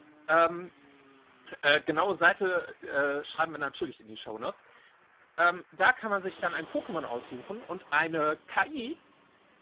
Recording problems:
phone-call audio; poor line
traffic noise; faint; throughout; 25 dB below the speech

